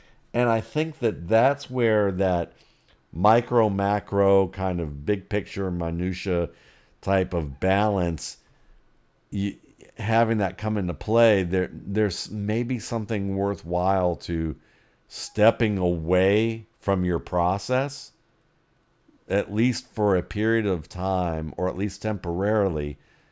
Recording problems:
high frequencies cut off; noticeable; nothing above 8 kHz

